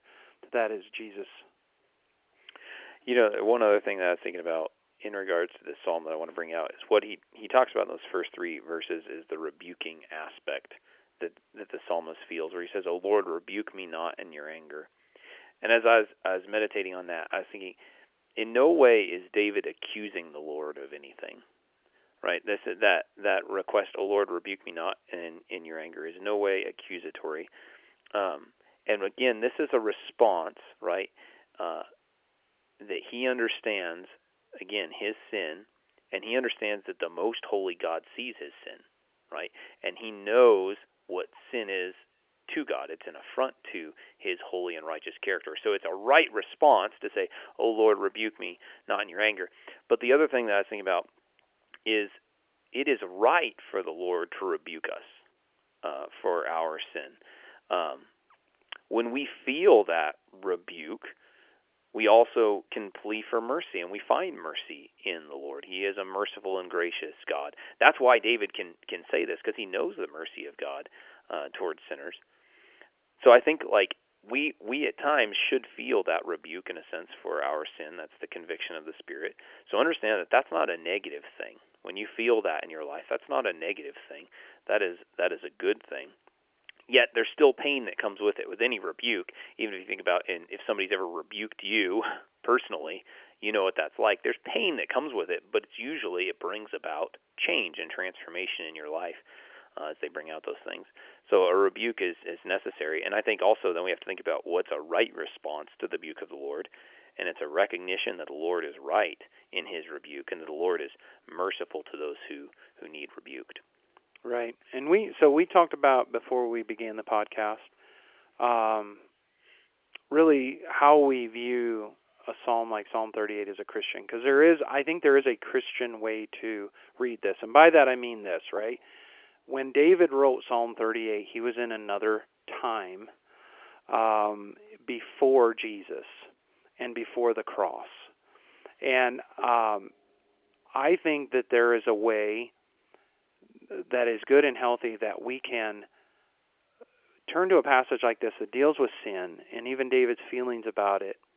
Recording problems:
phone-call audio; nothing above 3.5 kHz

